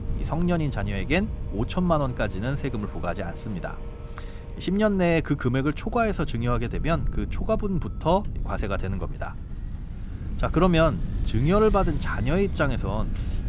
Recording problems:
high frequencies cut off; severe; nothing above 4 kHz
machinery noise; faint; throughout; 20 dB below the speech
traffic noise; faint; throughout; 25 dB below the speech
low rumble; faint; throughout; 20 dB below the speech

